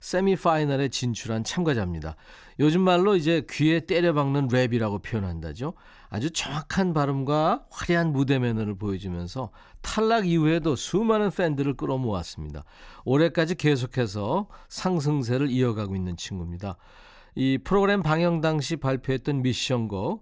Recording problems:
high frequencies cut off; noticeable; nothing above 8 kHz

